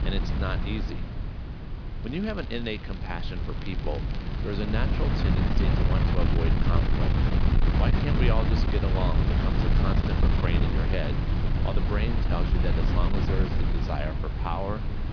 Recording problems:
high frequencies cut off; noticeable; nothing above 5.5 kHz
wind noise on the microphone; heavy; as loud as the speech
crackling; noticeable; from 2 to 5 s and from 9 to 10 s; 15 dB below the speech

